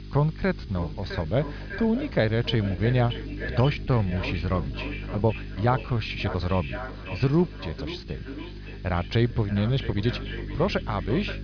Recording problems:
echo of what is said; noticeable; throughout; 570 ms later, 10 dB below the speech
high frequencies cut off; noticeable; nothing above 5.5 kHz
electrical hum; noticeable; throughout; 50 Hz, 20 dB below the speech
hiss; faint; throughout; 25 dB below the speech
uneven, jittery; strongly; from 0.5 to 11 s

